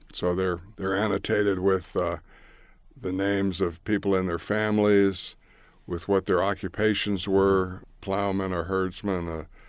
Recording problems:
high frequencies cut off; severe; nothing above 4 kHz

